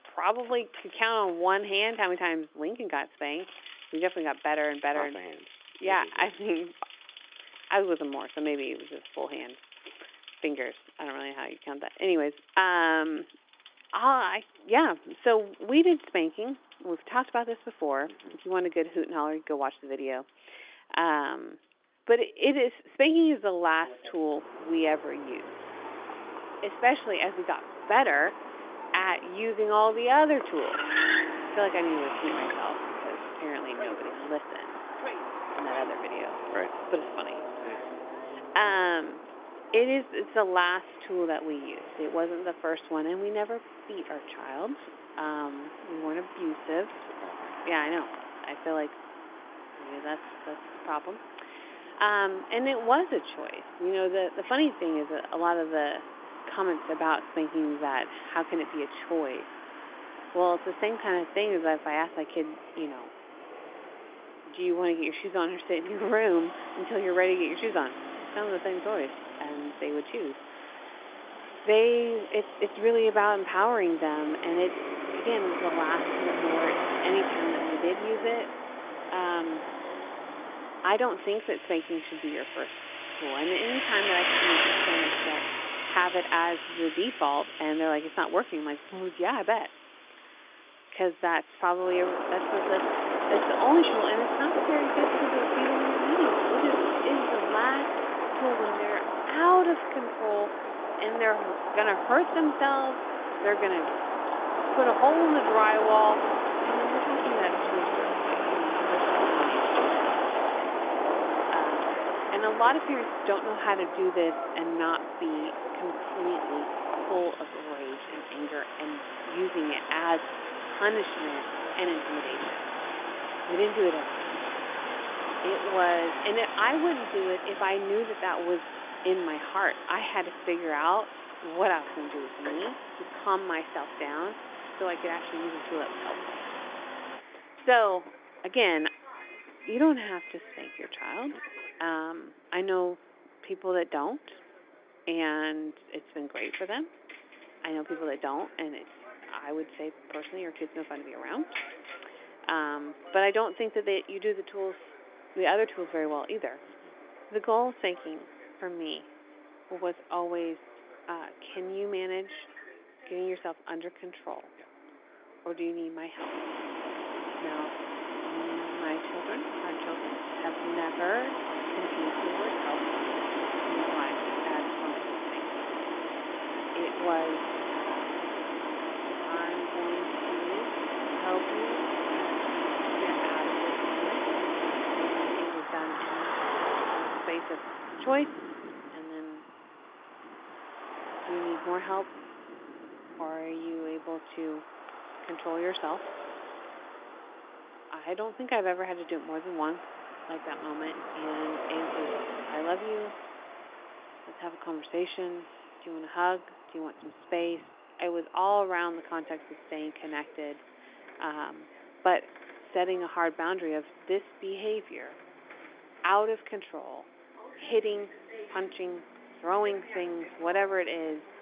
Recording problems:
phone-call audio; nothing above 3.5 kHz
traffic noise; loud; throughout; 3 dB below the speech

